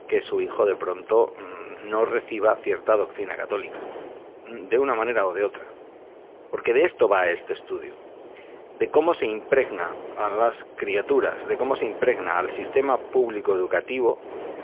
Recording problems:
phone-call audio; poor line
wind noise on the microphone; occasional gusts; 15 dB below the speech

